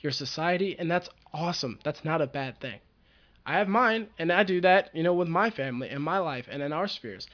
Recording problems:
high frequencies cut off; noticeable; nothing above 5.5 kHz

